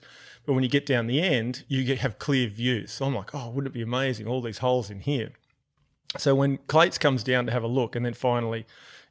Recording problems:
high frequencies cut off; noticeable; nothing above 8 kHz

